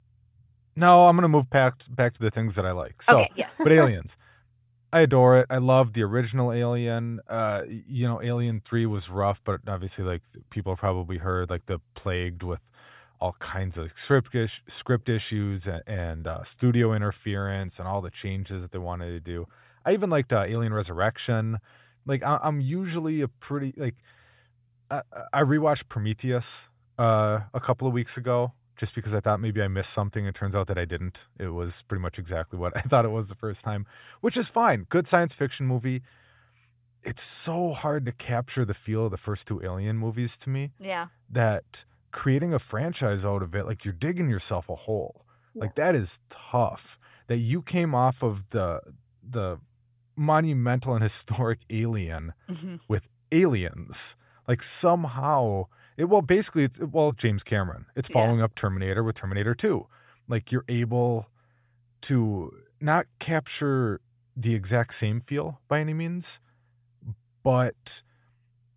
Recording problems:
high frequencies cut off; severe; nothing above 4 kHz

